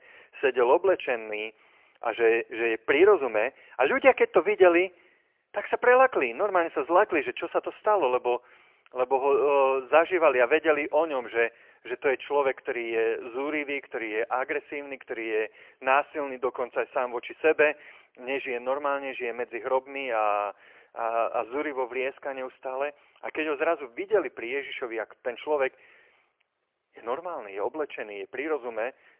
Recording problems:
phone-call audio; poor line

